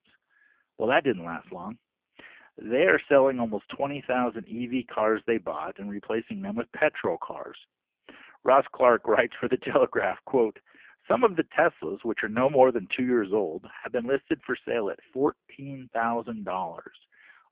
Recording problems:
phone-call audio; poor line

